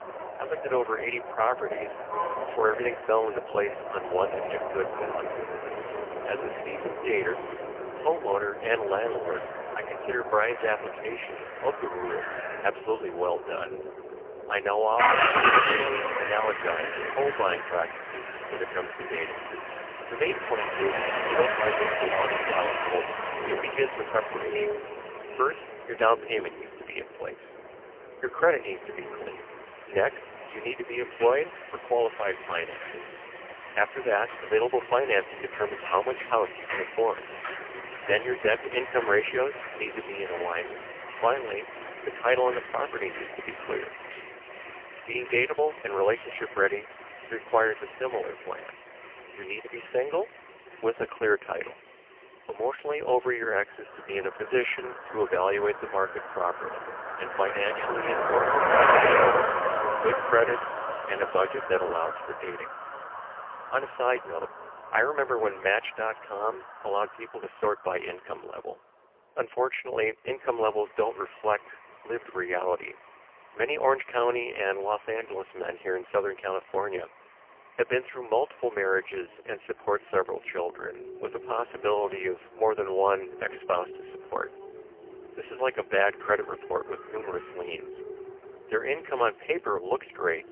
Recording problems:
phone-call audio; poor line; nothing above 3 kHz
traffic noise; loud; throughout; 2 dB below the speech

